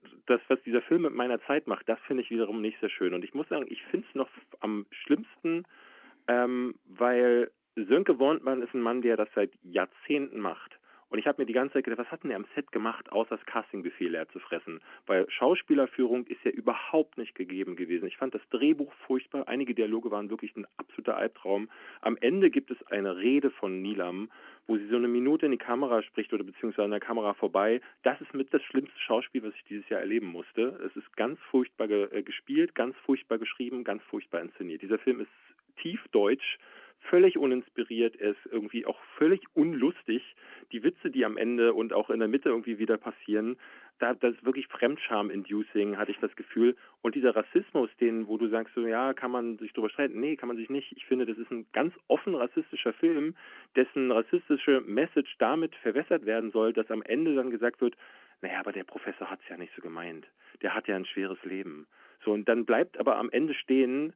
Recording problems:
phone-call audio

